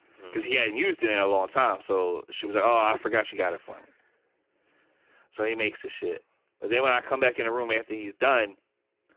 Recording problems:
phone-call audio; poor line

